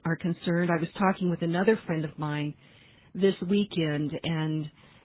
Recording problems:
garbled, watery; badly; nothing above 4 kHz
high frequencies cut off; slight

